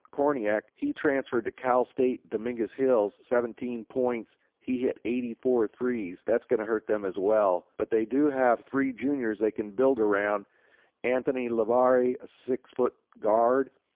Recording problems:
phone-call audio; poor line

